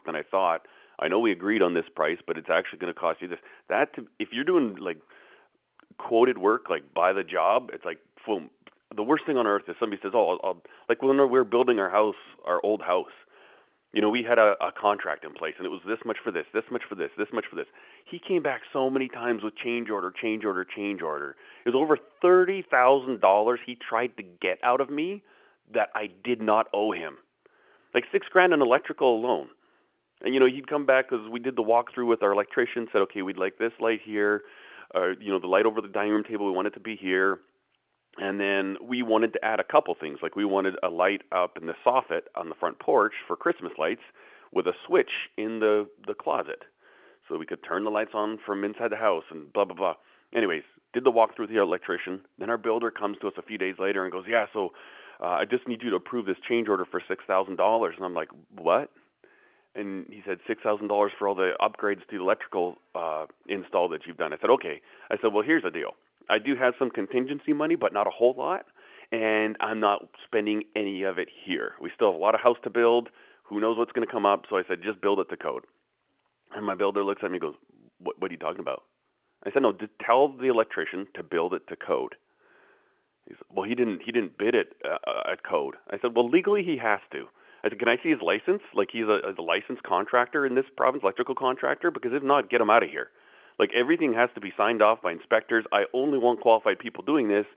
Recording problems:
phone-call audio; nothing above 3.5 kHz

